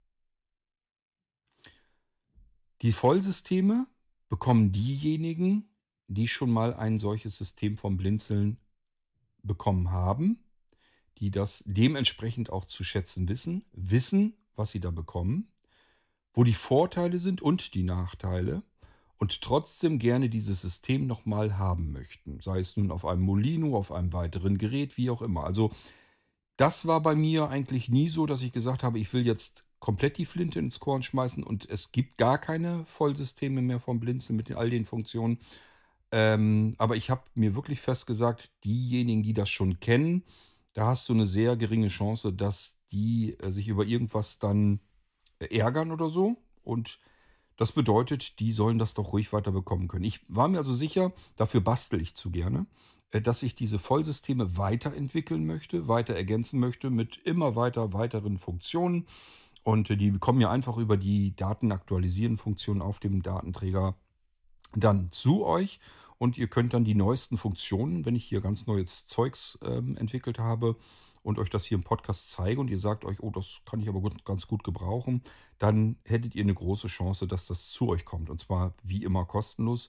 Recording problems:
high frequencies cut off; severe; nothing above 4 kHz

